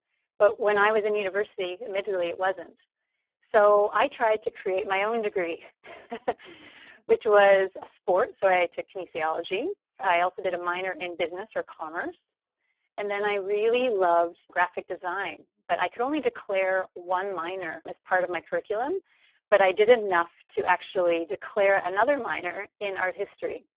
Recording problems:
phone-call audio; poor line

